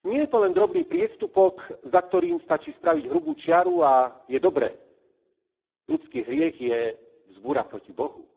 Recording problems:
phone-call audio; poor line; nothing above 3.5 kHz

